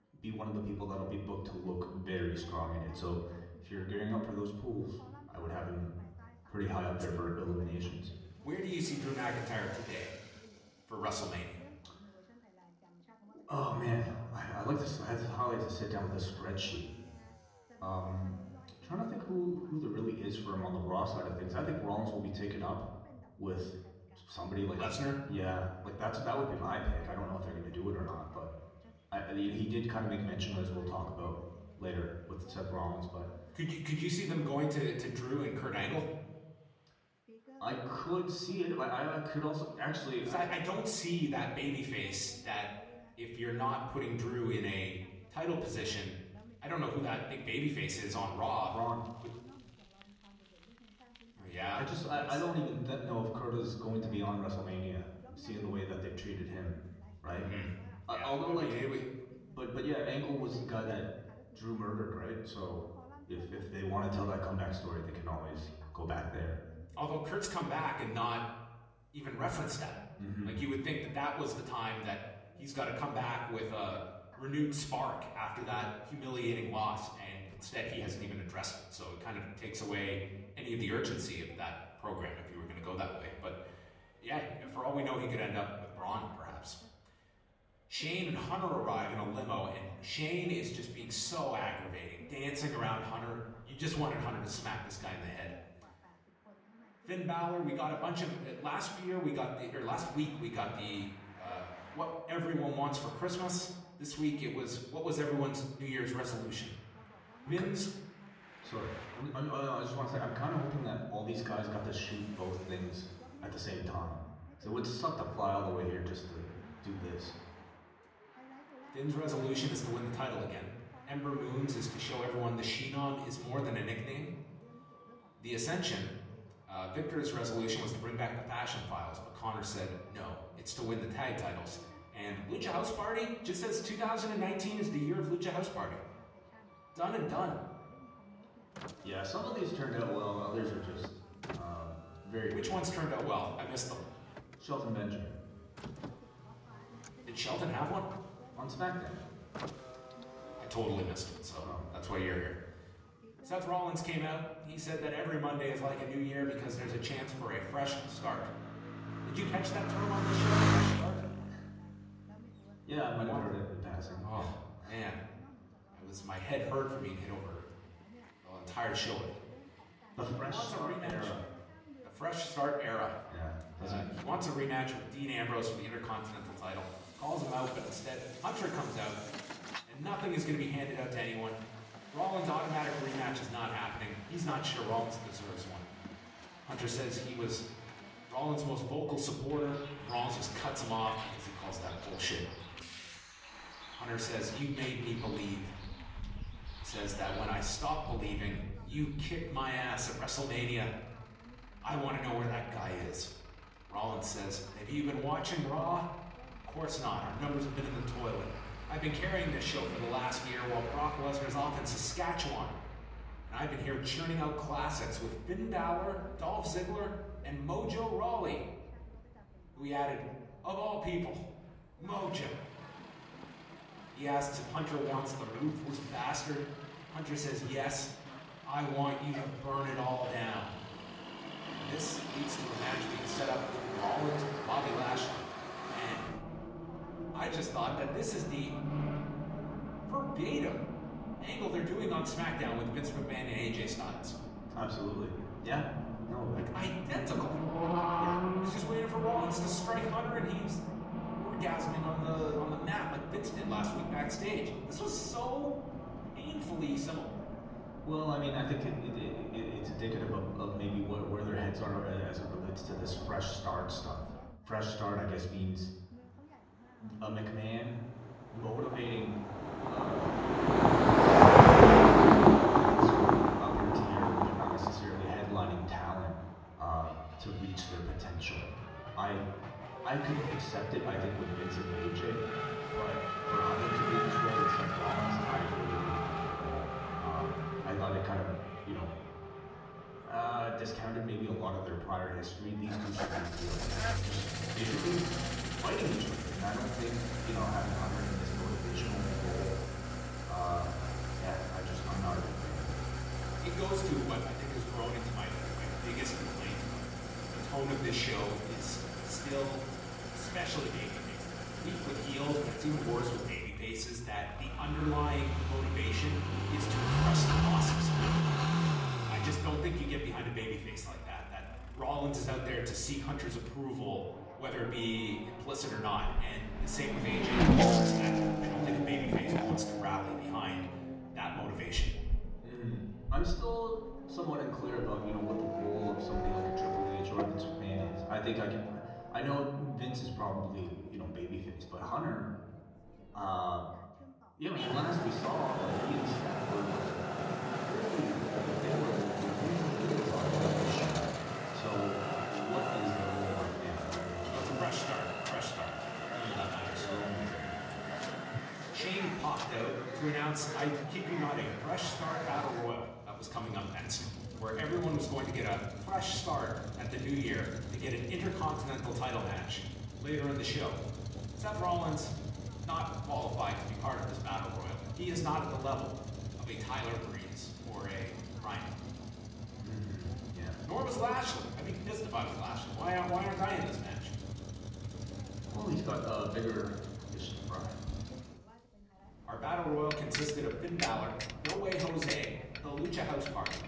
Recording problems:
off-mic speech; far
high frequencies cut off; noticeable; nothing above 8 kHz
room echo; slight; dies away in 0.9 s
traffic noise; very loud; throughout; 3 dB above the speech
voice in the background; faint; throughout; 20 dB below the speech

